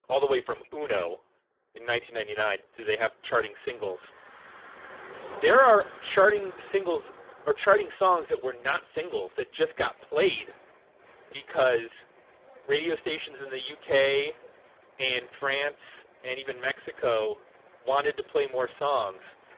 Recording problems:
phone-call audio; poor line; nothing above 3.5 kHz
traffic noise; faint; throughout; 25 dB below the speech

